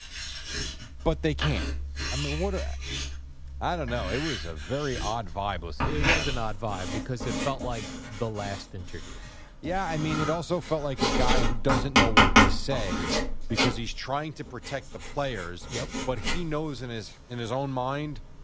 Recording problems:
high frequencies cut off; noticeable; nothing above 8 kHz
household noises; very loud; throughout; 4 dB above the speech

